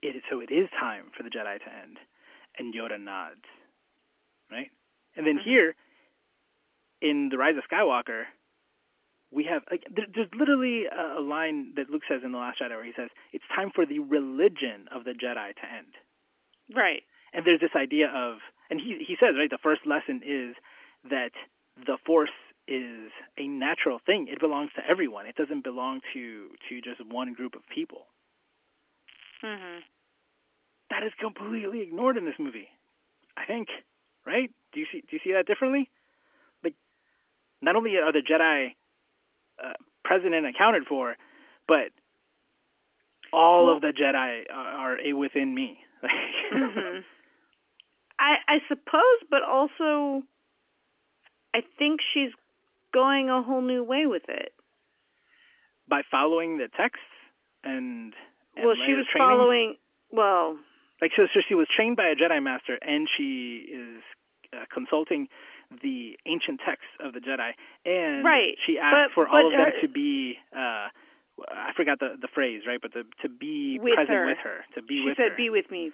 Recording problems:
phone-call audio; nothing above 3 kHz
crackling; faint; at 25 s and at 29 s; 25 dB below the speech

